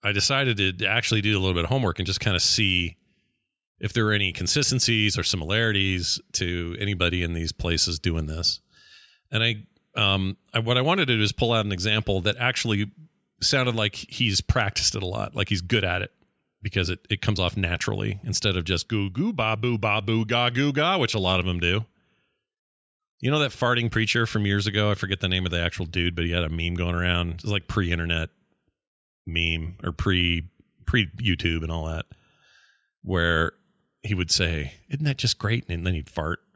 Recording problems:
high frequencies cut off; noticeable; nothing above 8 kHz

